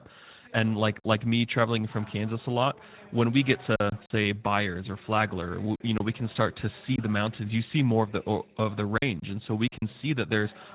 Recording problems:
high frequencies cut off; severe; nothing above 4 kHz
garbled, watery; slightly
voice in the background; faint; throughout; 25 dB below the speech
choppy; occasionally; 3% of the speech affected

